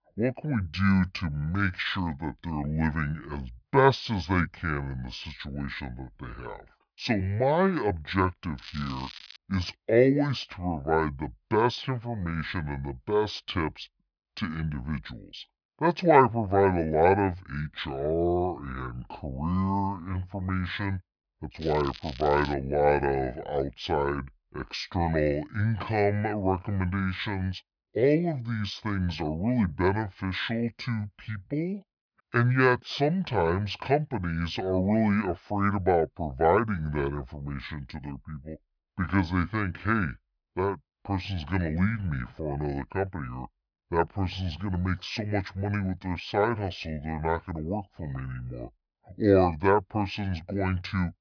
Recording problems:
wrong speed and pitch; too slow and too low; 0.7 times normal speed
high frequencies cut off; noticeable; nothing above 5.5 kHz
crackling; noticeable; at 8.5 s and at 22 s; 15 dB below the speech

